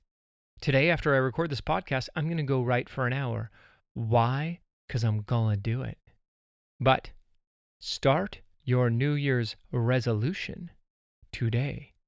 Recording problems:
high frequencies cut off; noticeable; nothing above 8 kHz

